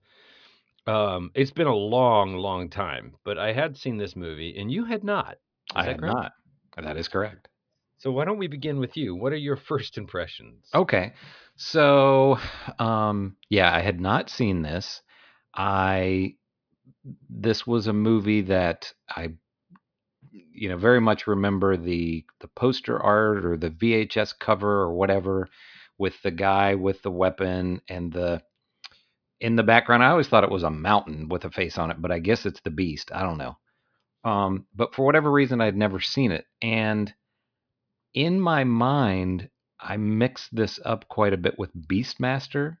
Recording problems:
high frequencies cut off; noticeable; nothing above 5.5 kHz

